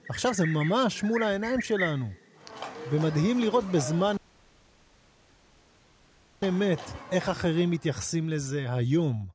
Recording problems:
high frequencies cut off; noticeable; nothing above 8 kHz
animal sounds; noticeable; until 7.5 s; 10 dB below the speech
audio cutting out; at 4 s for 2.5 s

